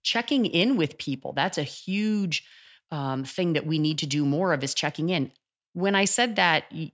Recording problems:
high frequencies cut off; noticeable; nothing above 8 kHz

